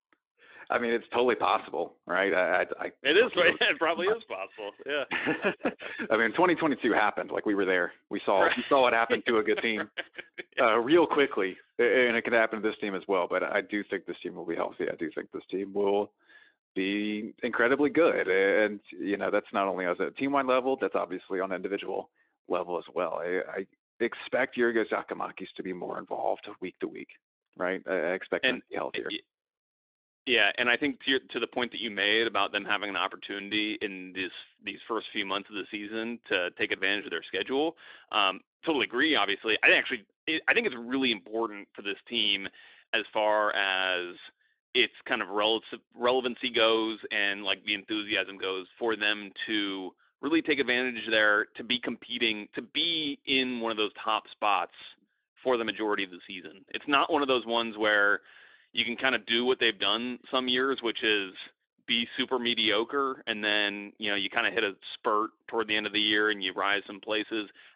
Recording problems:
phone-call audio; nothing above 3.5 kHz

